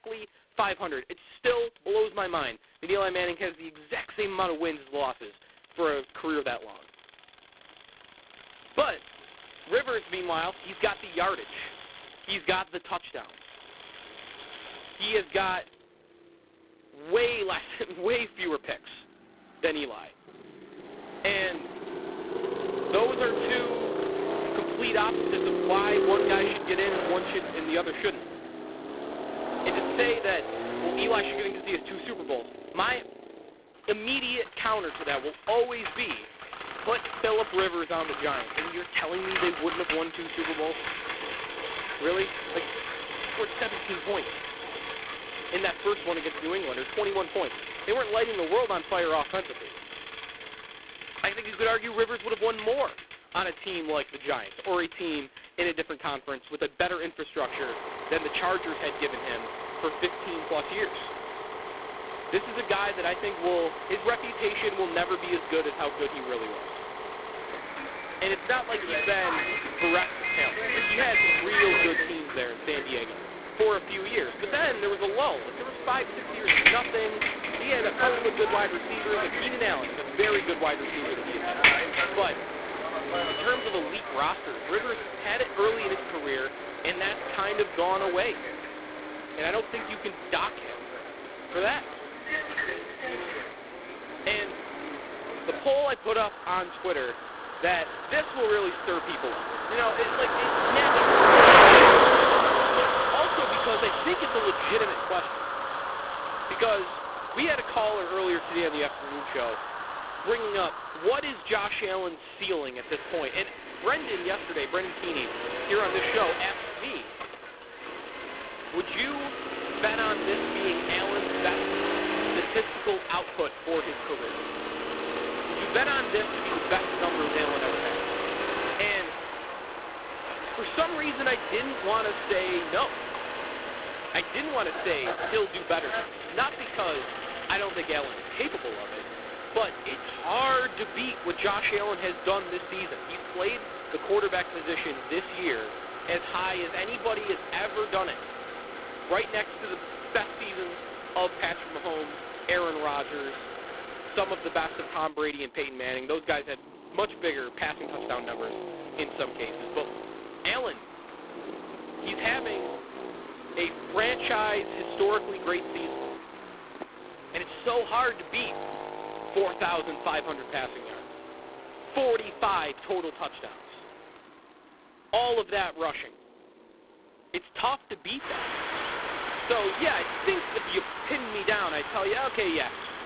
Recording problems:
phone-call audio; poor line; nothing above 4 kHz
traffic noise; loud; throughout; as loud as the speech

